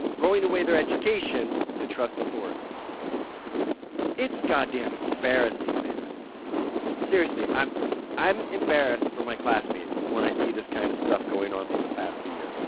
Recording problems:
phone-call audio; poor line; nothing above 4 kHz
traffic noise; loud; throughout; 3 dB below the speech

